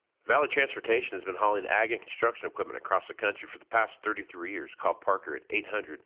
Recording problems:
phone-call audio

